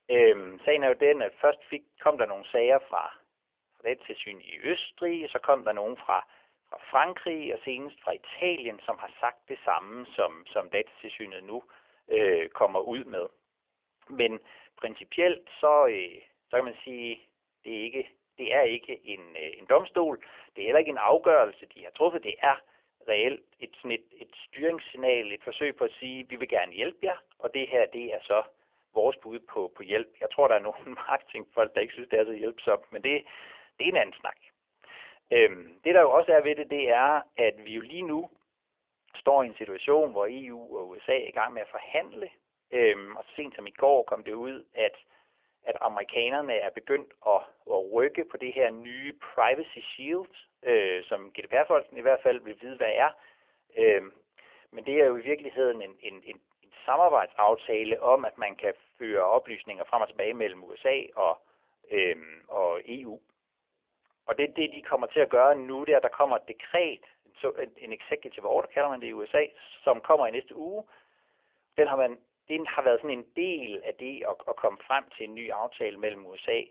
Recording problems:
phone-call audio; nothing above 3 kHz

